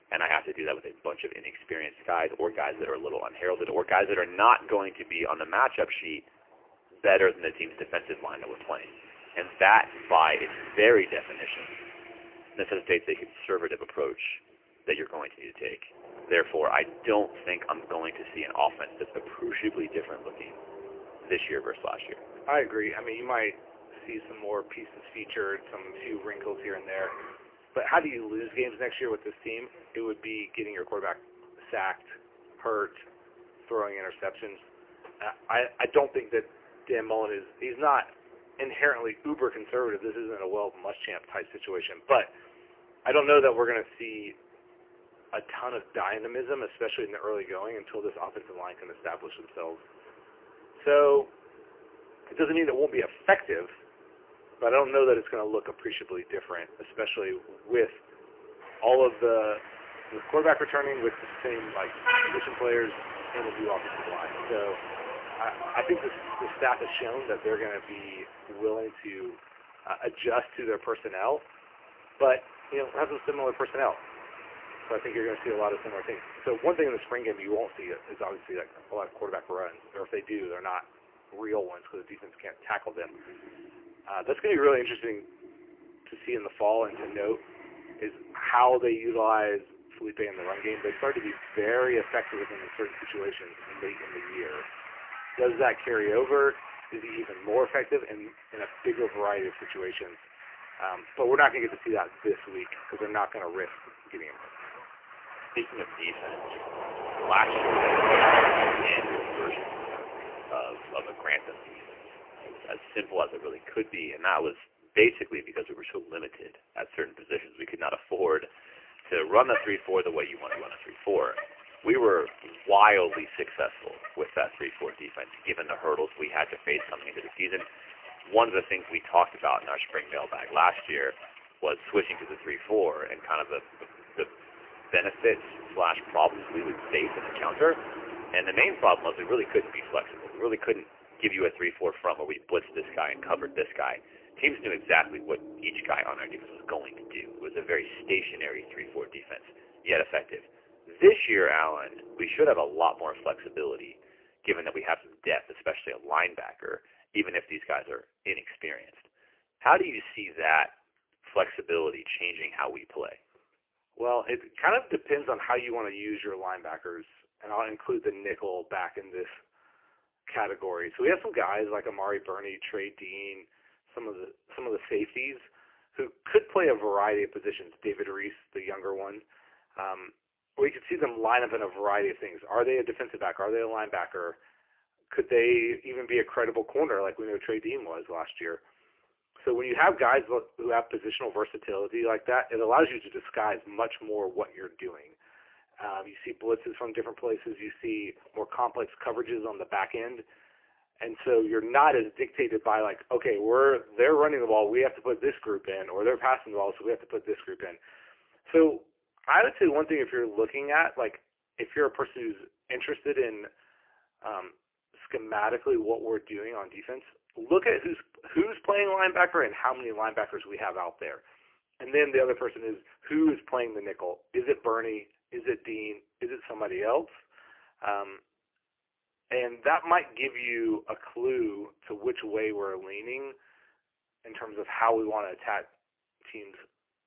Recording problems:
phone-call audio; poor line; nothing above 3 kHz
traffic noise; loud; until 2:34; 8 dB below the speech

